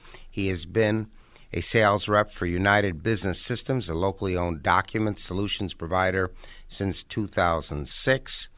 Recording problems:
high frequencies cut off; severe; nothing above 4 kHz

